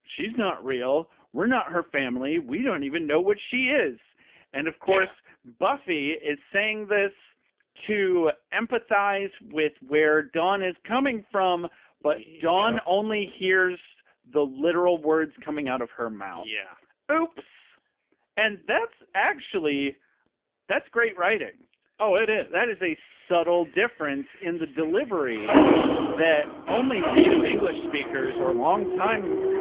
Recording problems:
phone-call audio; poor line; nothing above 3 kHz
traffic noise; very loud; from 23 s on; 2 dB above the speech

